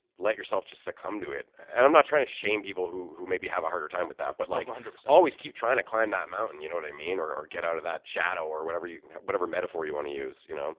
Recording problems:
phone-call audio; poor line; nothing above 3.5 kHz

